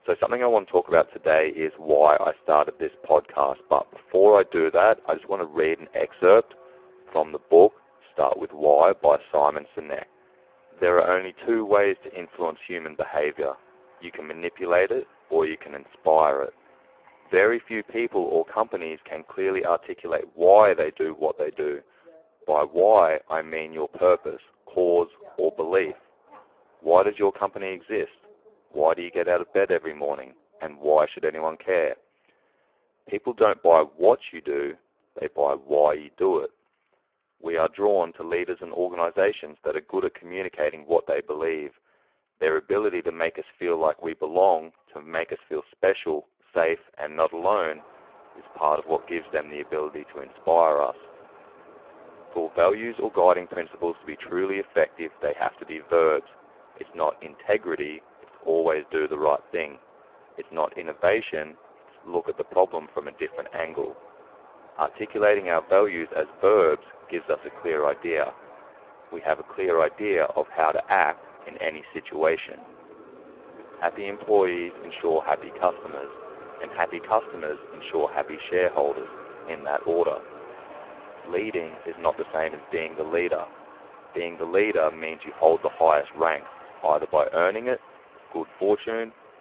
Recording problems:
phone-call audio; poor line
traffic noise; faint; throughout; 25 dB below the speech

